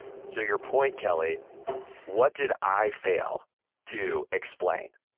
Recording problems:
phone-call audio; poor line
traffic noise; noticeable; until 1.5 s; 15 dB below the speech

